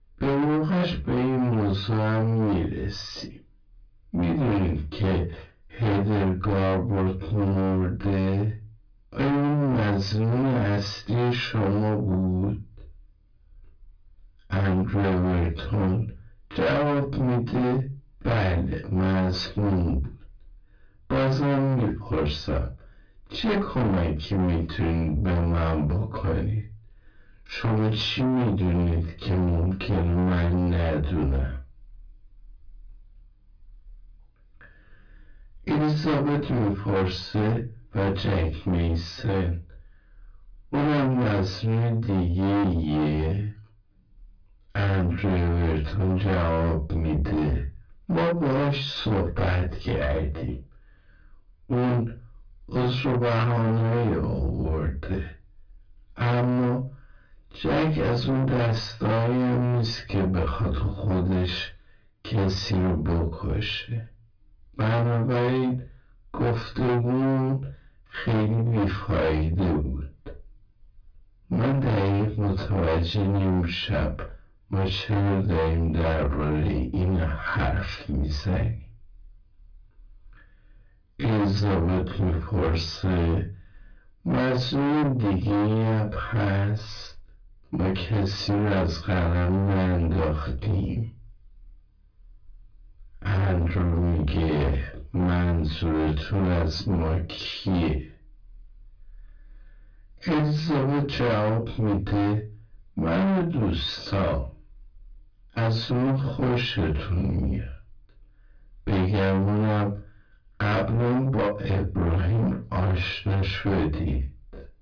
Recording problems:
distortion; heavy; 6 dB below the speech
off-mic speech; far
wrong speed, natural pitch; too slow; 0.5 times normal speed
high frequencies cut off; noticeable; nothing above 5.5 kHz
room echo; very slight; dies away in 0.2 s

